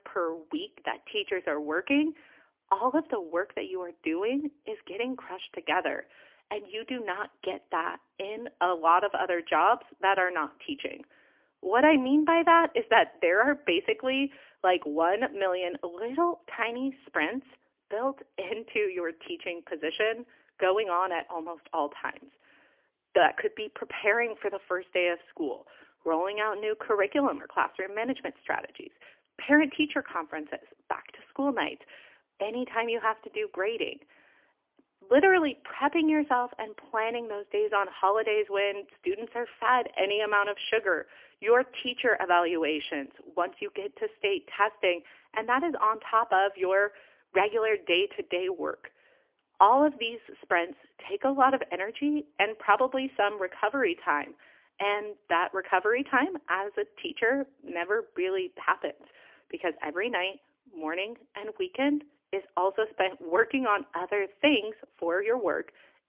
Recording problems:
phone-call audio; poor line; nothing above 3 kHz

